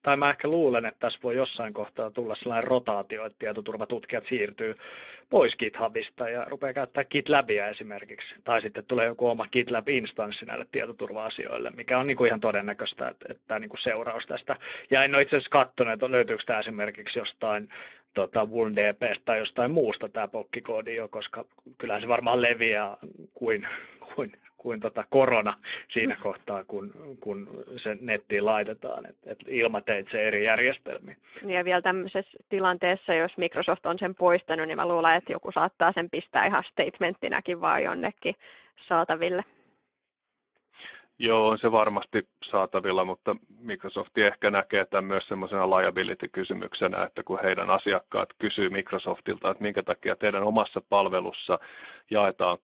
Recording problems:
phone-call audio

